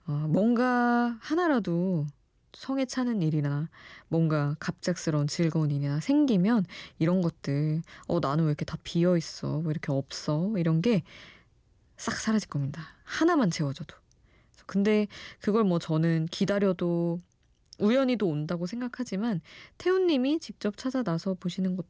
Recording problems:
high frequencies cut off; noticeable; nothing above 8 kHz

